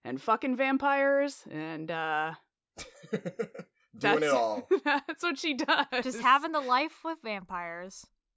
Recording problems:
high frequencies cut off; noticeable; nothing above 8 kHz

